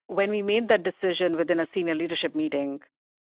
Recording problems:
phone-call audio

